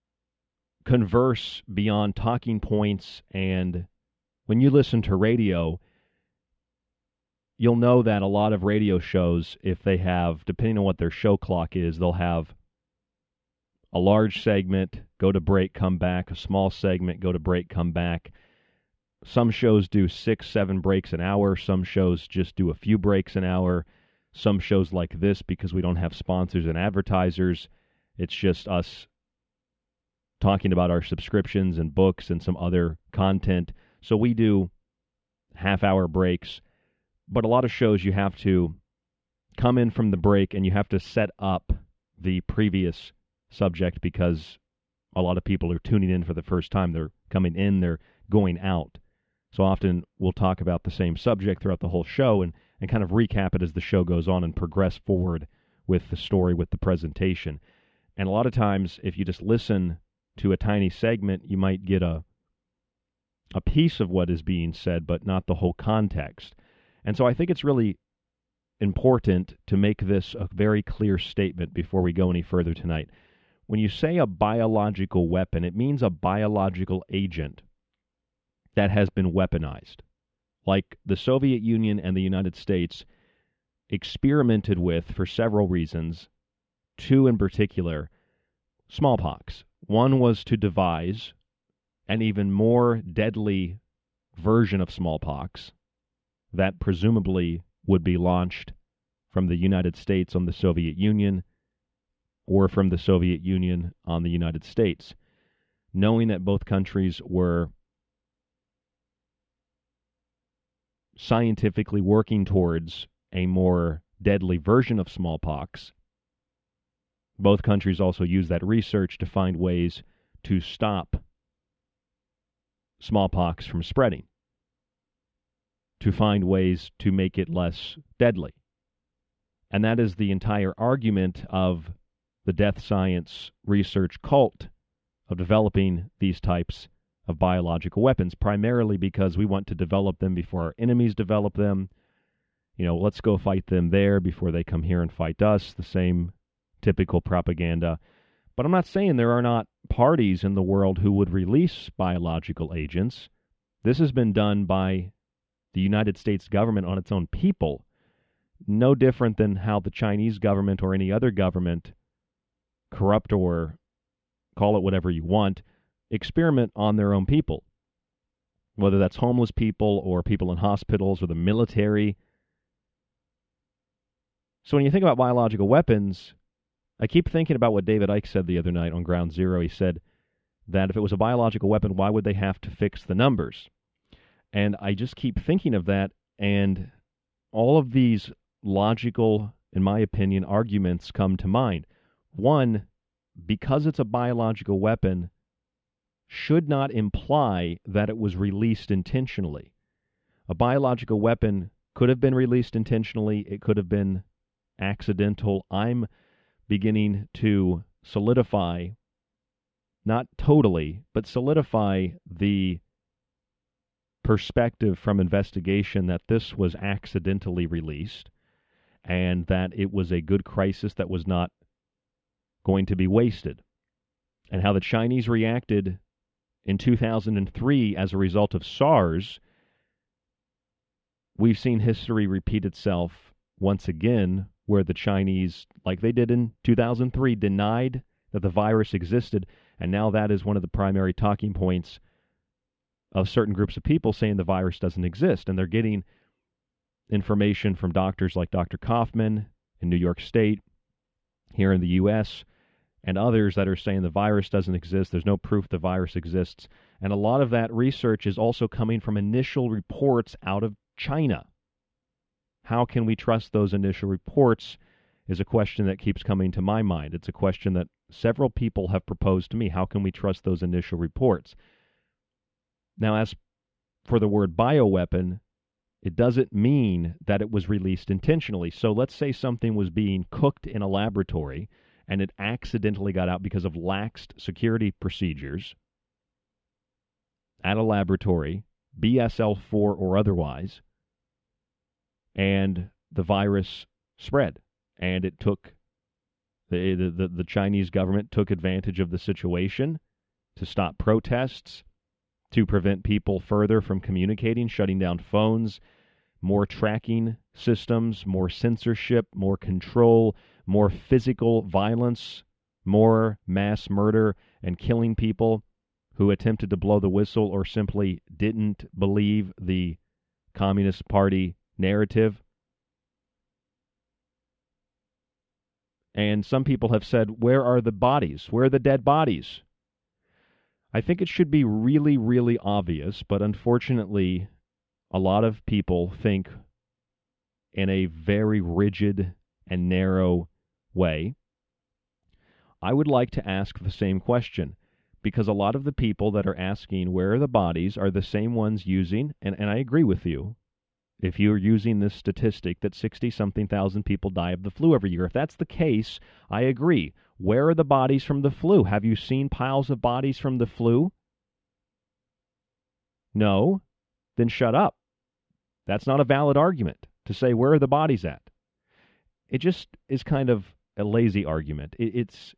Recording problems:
muffled; slightly; fading above 3.5 kHz
high frequencies cut off; slight; nothing above 8 kHz

